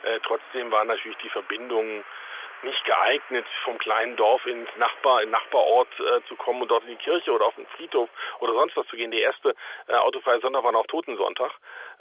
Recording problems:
phone-call audio; nothing above 3.5 kHz
traffic noise; noticeable; throughout; 20 dB below the speech

